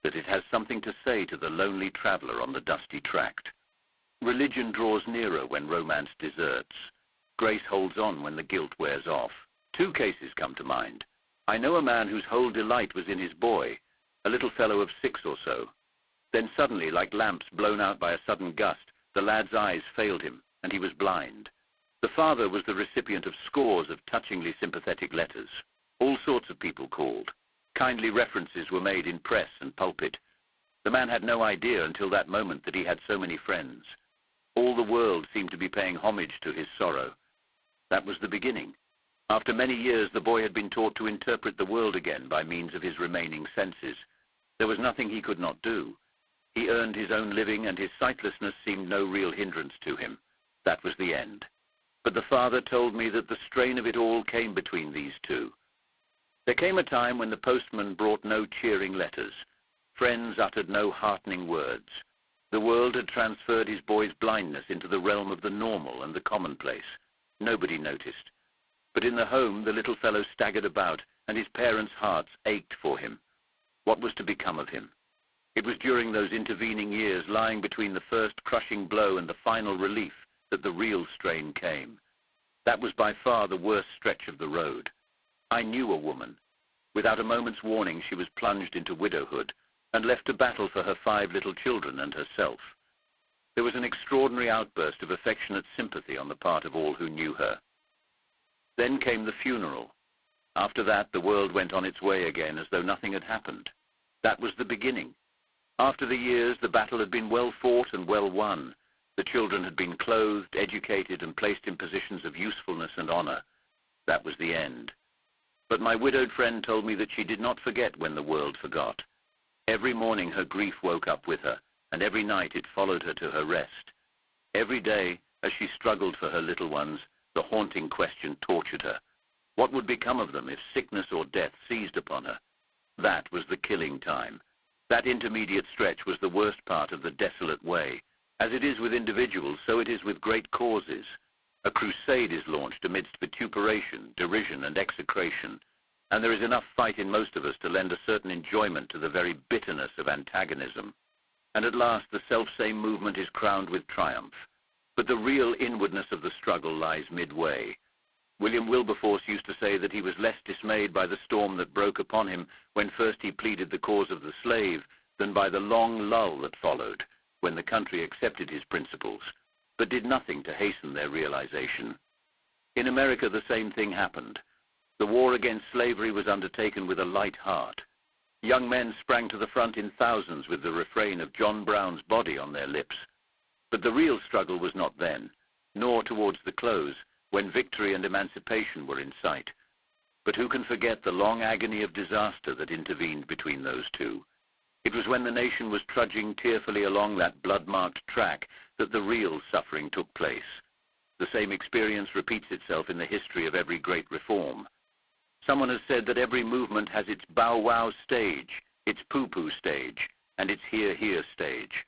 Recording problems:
phone-call audio; poor line; nothing above 4 kHz

